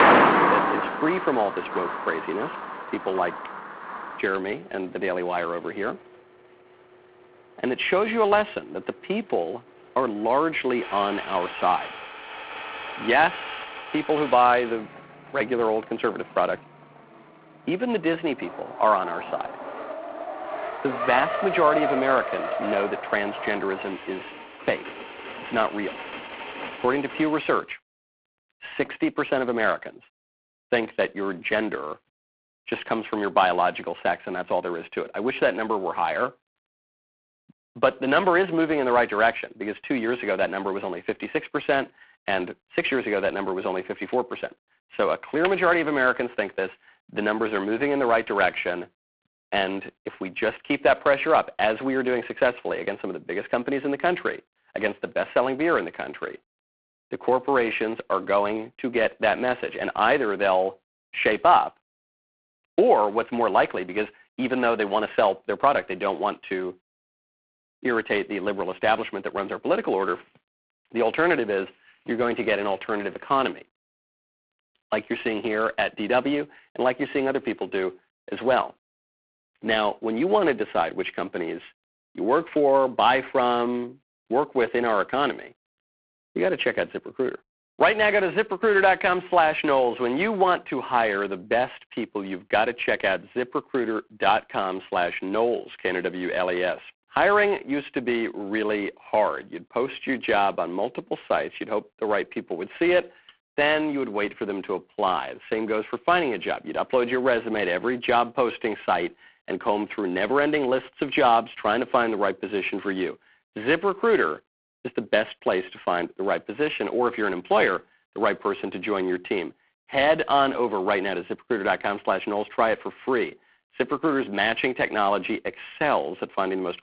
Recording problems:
phone-call audio; poor line; nothing above 3.5 kHz
traffic noise; loud; until 27 s; 5 dB below the speech

